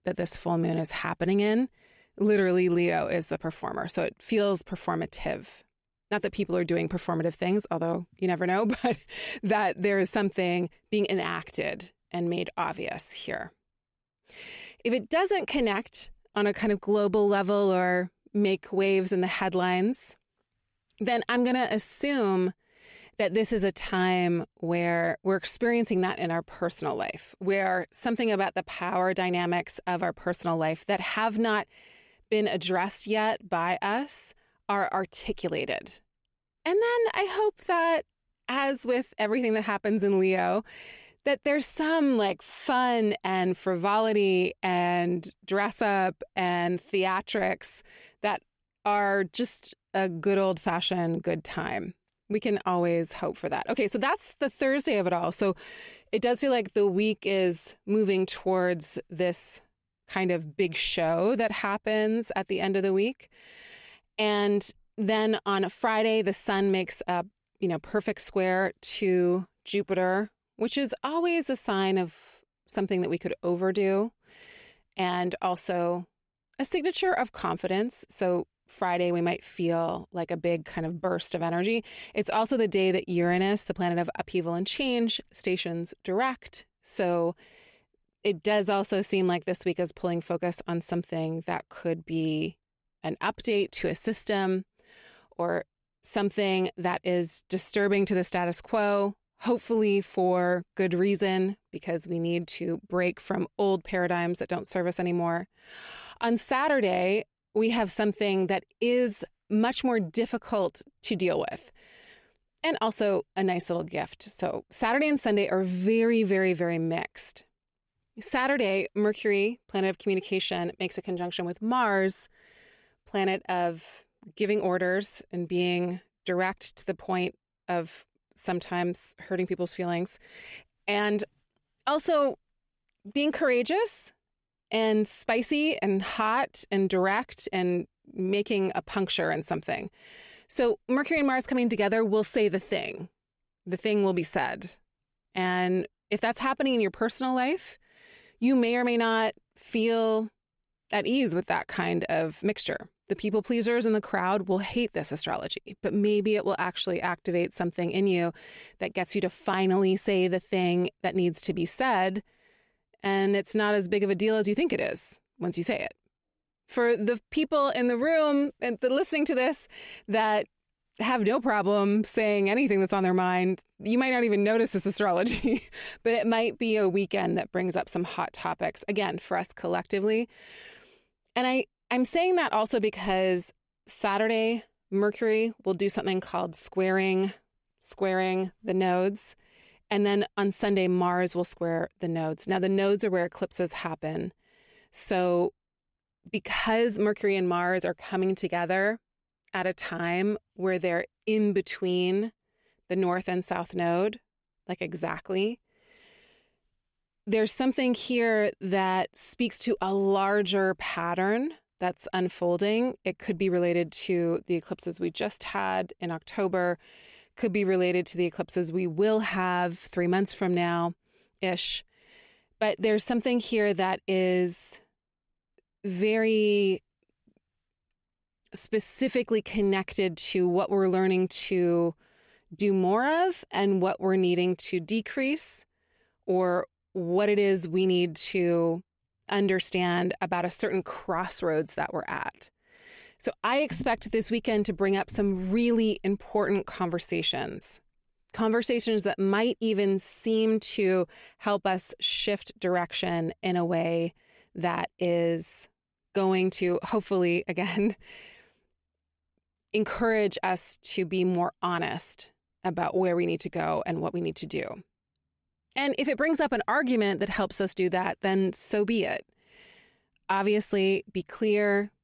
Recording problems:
high frequencies cut off; severe; nothing above 4 kHz

